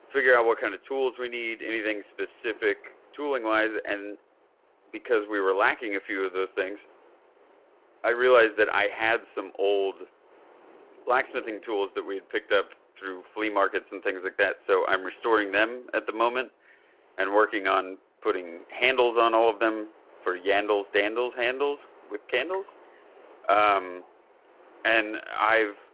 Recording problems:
phone-call audio
wind in the background; faint; throughout; 30 dB below the speech

